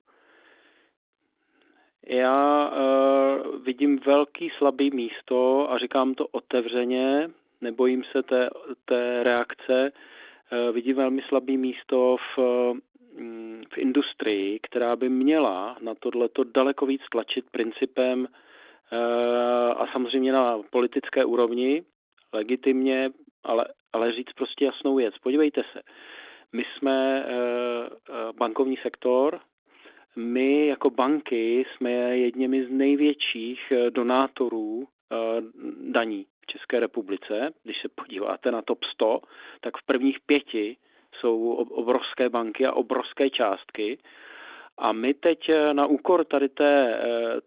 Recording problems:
phone-call audio; nothing above 3.5 kHz

